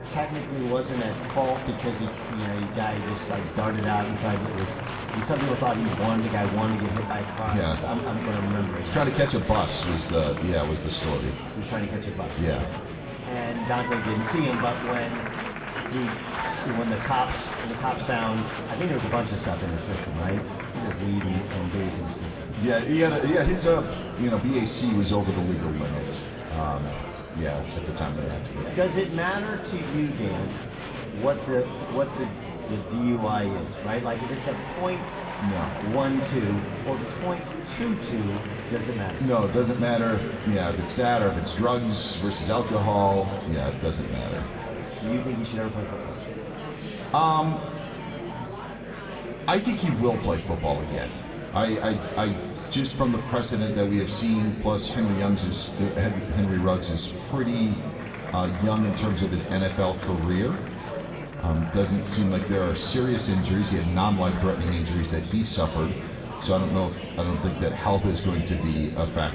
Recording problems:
high frequencies cut off; severe; nothing above 4 kHz
room echo; noticeable; dies away in 1.3 s
off-mic speech; somewhat distant
murmuring crowd; loud; throughout; 8 dB below the speech
electrical hum; faint; throughout; 50 Hz, 30 dB below the speech

